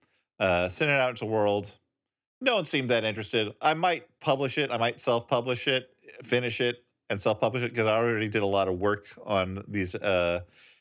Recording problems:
high frequencies cut off; severe; nothing above 4 kHz

